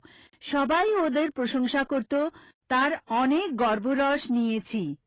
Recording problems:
garbled, watery; badly
high frequencies cut off; severe; nothing above 4 kHz
distortion; slight; 10 dB below the speech

